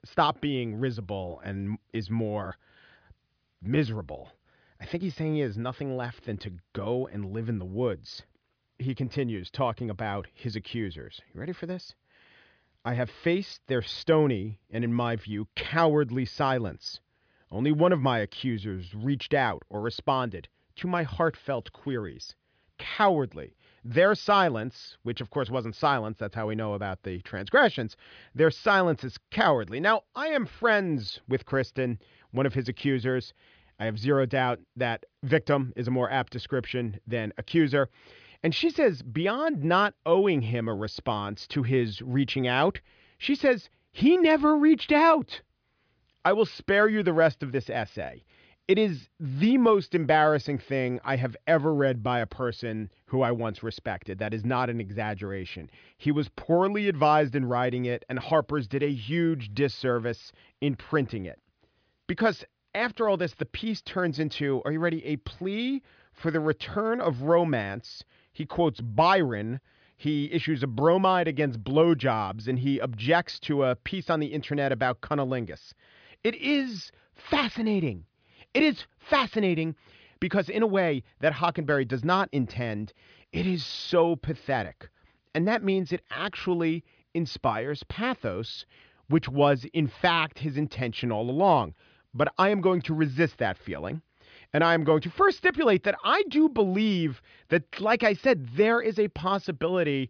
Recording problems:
high frequencies cut off; noticeable; nothing above 5.5 kHz

